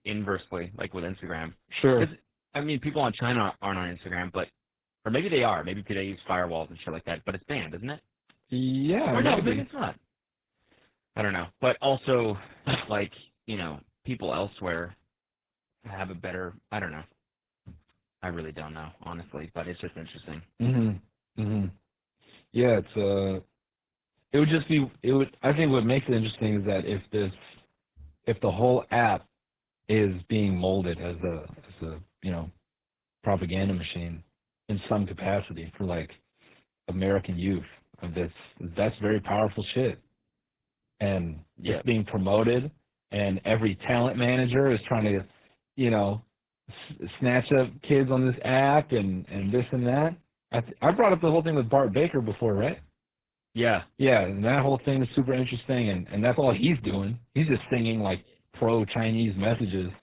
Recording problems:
garbled, watery; badly; nothing above 4 kHz
high frequencies cut off; slight

